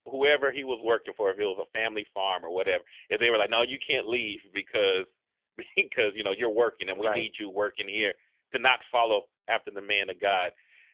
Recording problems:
phone-call audio; nothing above 3.5 kHz

